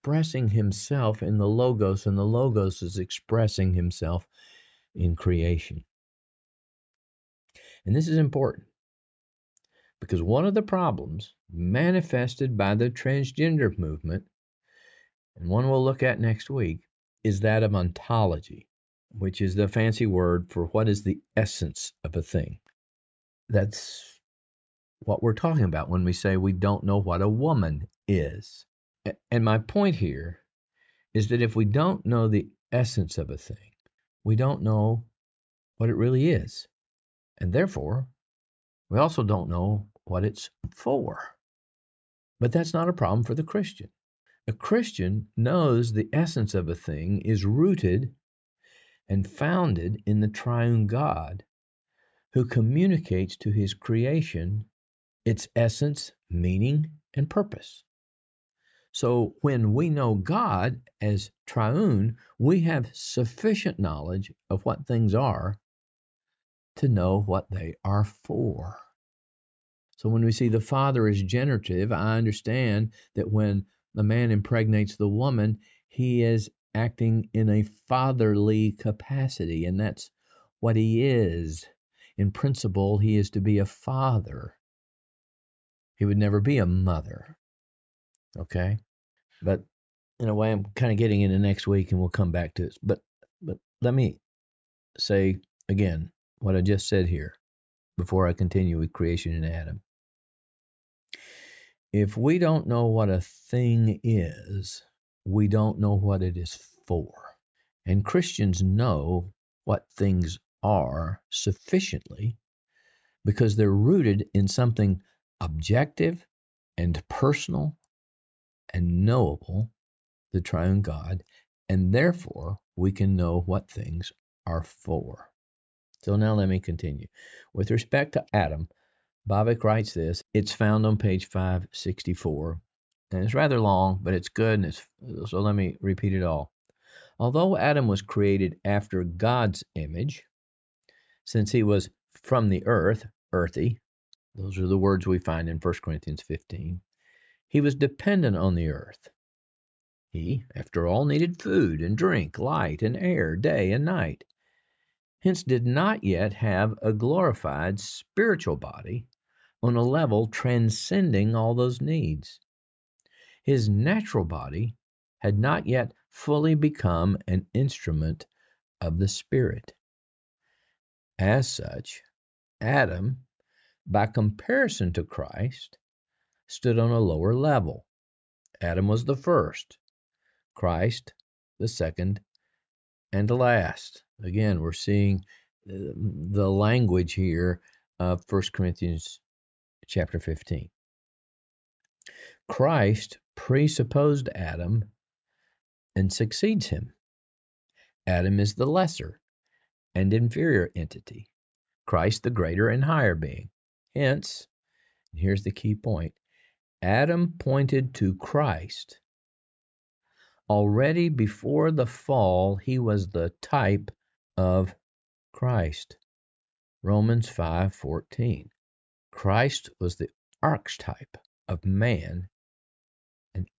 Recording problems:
high frequencies cut off; noticeable; nothing above 8 kHz

